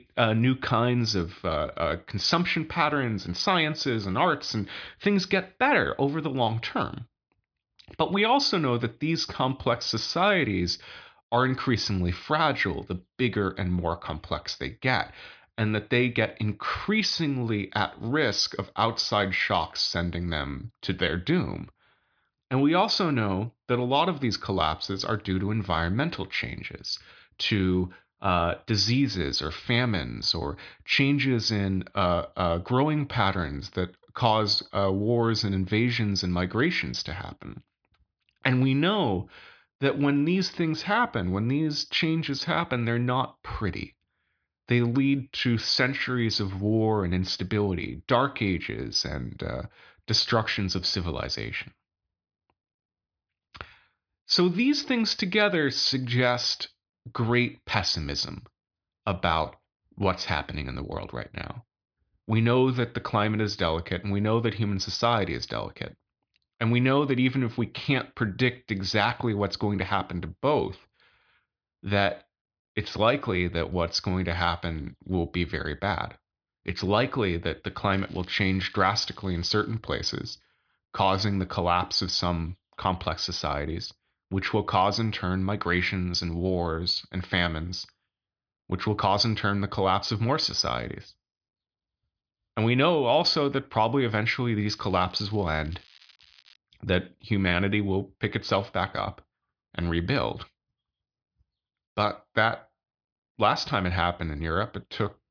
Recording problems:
high frequencies cut off; noticeable; nothing above 5.5 kHz
crackling; faint; from 1:18 to 1:20 and from 1:35 to 1:37; 25 dB below the speech

